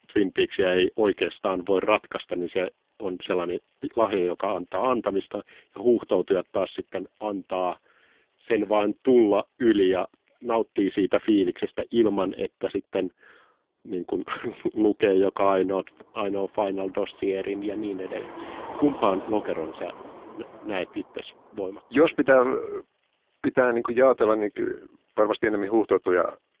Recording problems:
phone-call audio; poor line
traffic noise; noticeable; throughout; 15 dB below the speech

